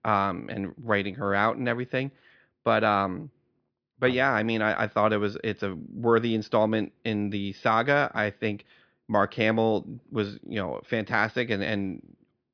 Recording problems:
high frequencies cut off; noticeable; nothing above 5.5 kHz

